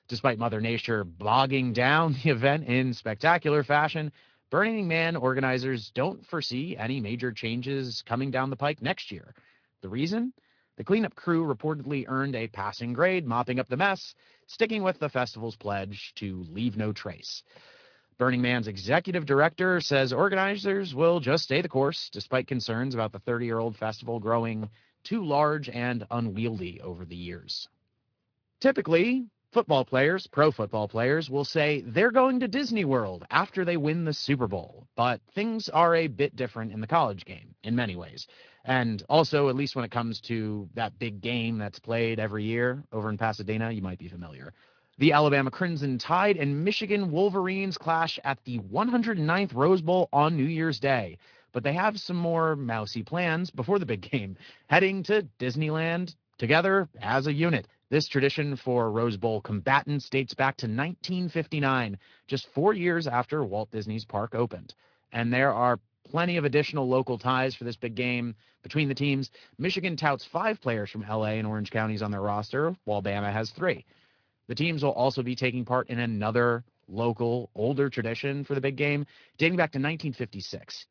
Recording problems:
high frequencies cut off; noticeable; nothing above 5.5 kHz
garbled, watery; slightly

